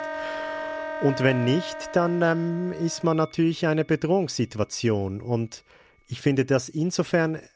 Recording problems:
high frequencies cut off; noticeable; nothing above 8 kHz
background music; loud; throughout; 9 dB below the speech

